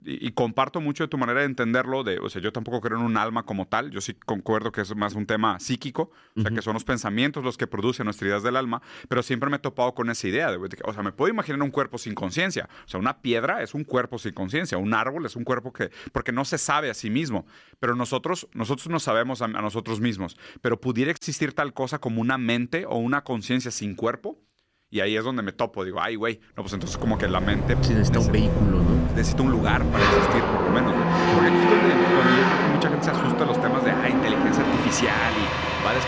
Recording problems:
high frequencies cut off; noticeable; nothing above 8 kHz
traffic noise; very loud; from 27 s on; 4 dB above the speech

